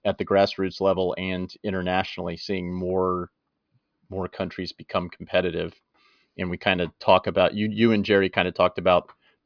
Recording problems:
high frequencies cut off; noticeable; nothing above 5.5 kHz

